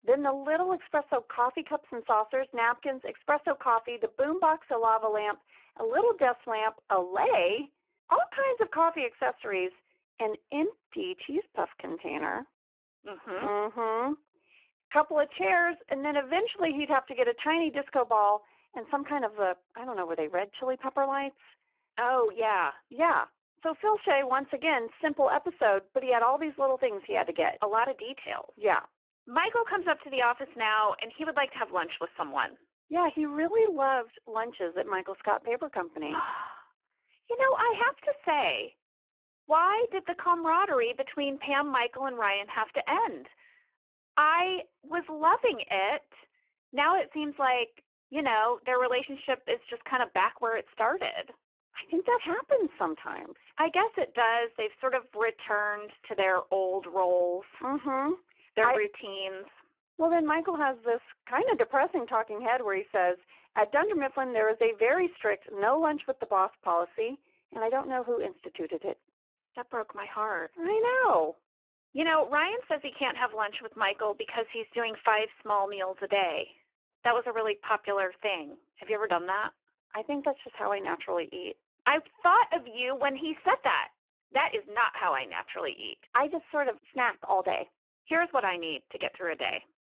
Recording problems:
phone-call audio; poor line

